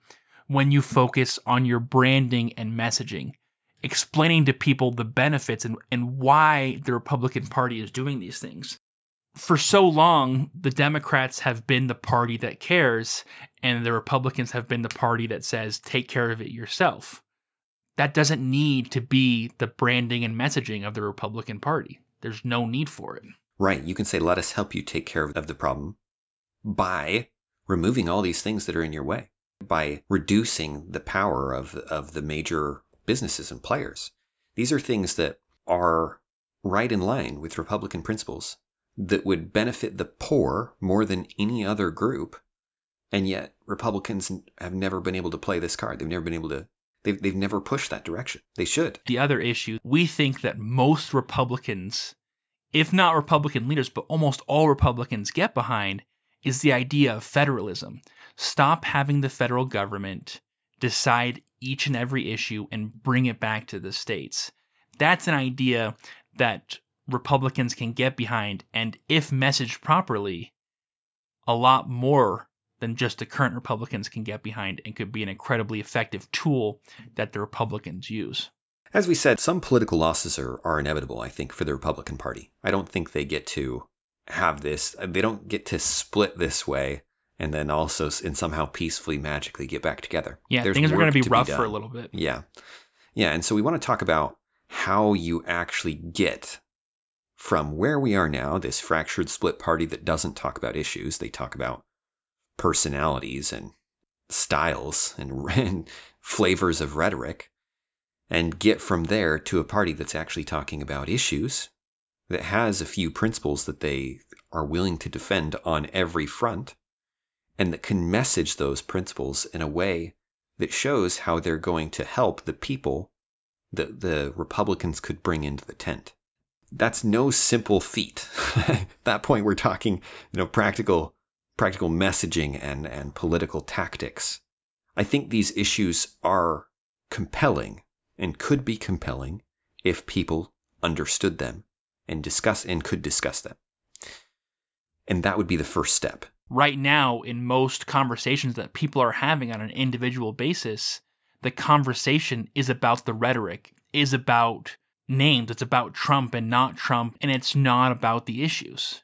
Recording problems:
high frequencies cut off; noticeable; nothing above 8 kHz

